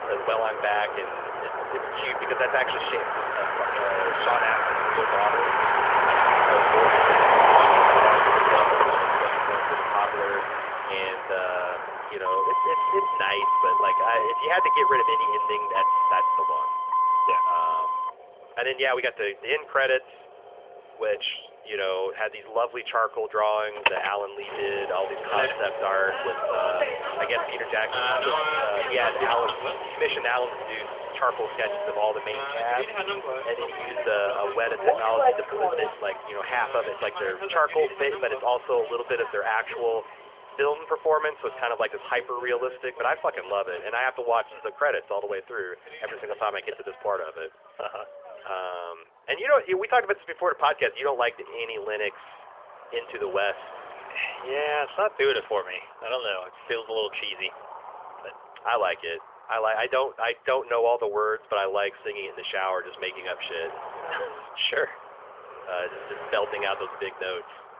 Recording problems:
phone-call audio; nothing above 3.5 kHz
traffic noise; very loud; throughout; 4 dB above the speech

